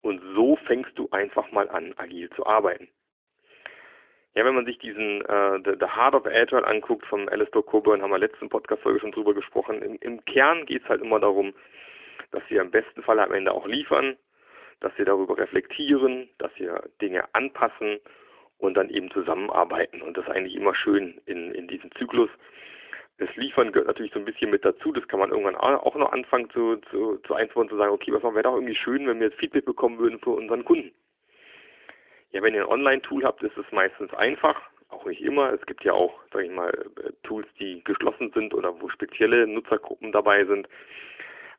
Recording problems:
phone-call audio; nothing above 3.5 kHz

